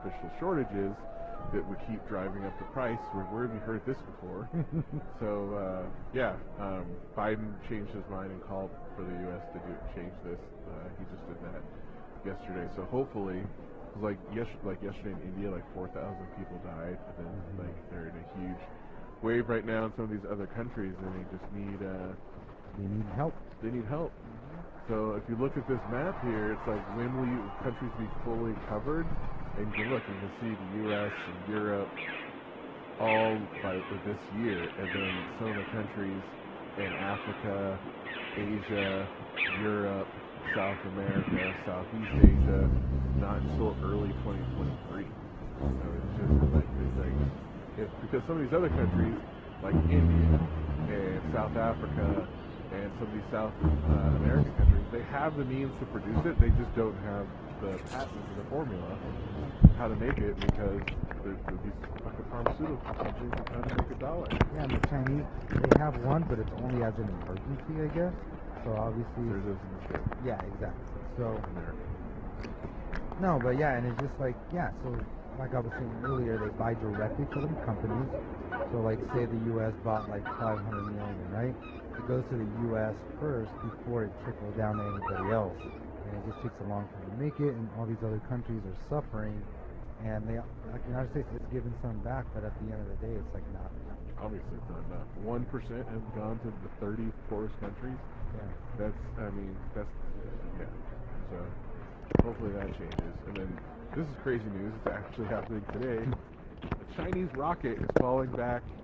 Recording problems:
muffled; very; fading above 3 kHz
garbled, watery; slightly
high frequencies cut off; slight; nothing above 8 kHz
animal sounds; very loud; throughout; 2 dB above the speech
murmuring crowd; noticeable; throughout; 10 dB below the speech

